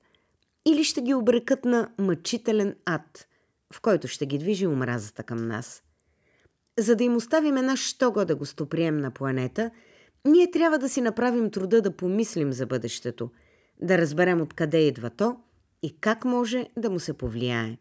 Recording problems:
high frequencies cut off; noticeable; nothing above 8 kHz

